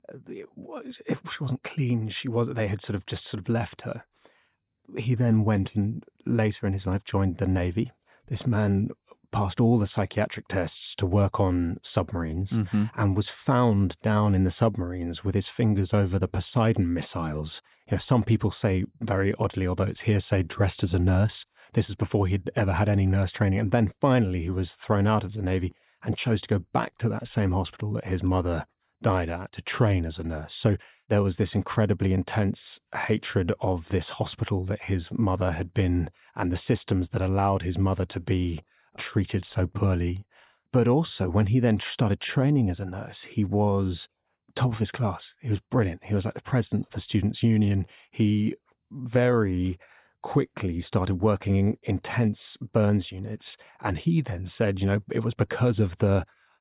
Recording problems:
high frequencies cut off; severe; nothing above 4 kHz

